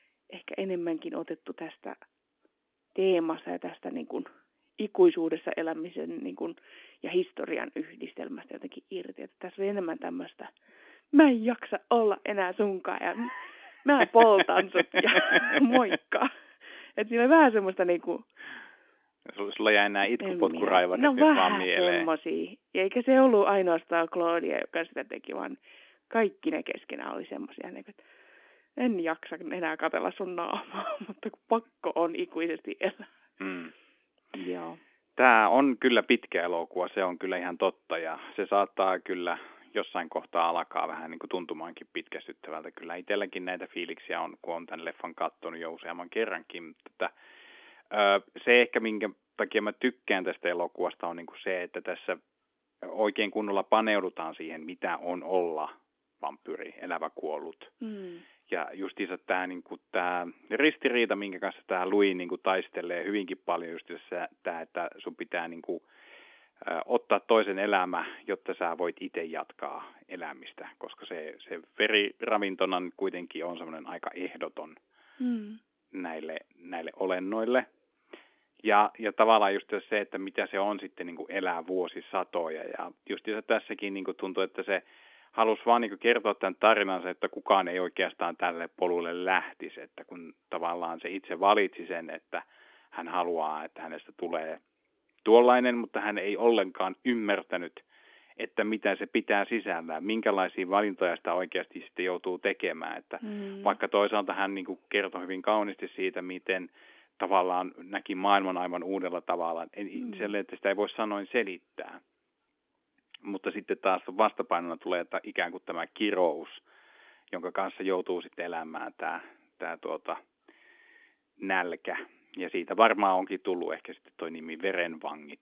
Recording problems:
phone-call audio; nothing above 3.5 kHz

